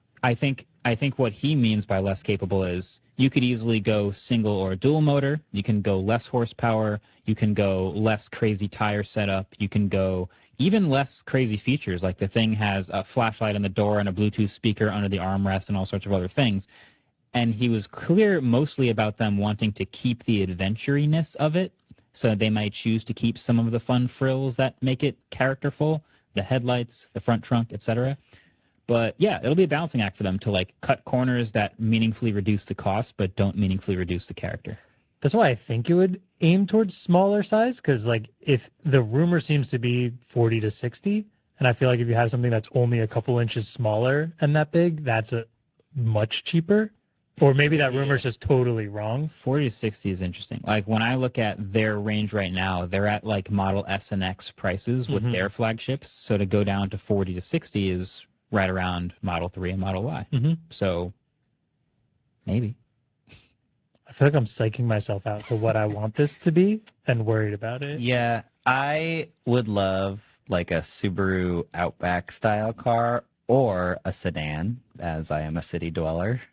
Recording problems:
high frequencies cut off; severe; nothing above 4 kHz
garbled, watery; slightly

